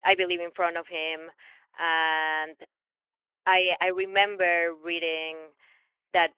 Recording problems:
phone-call audio; nothing above 3 kHz

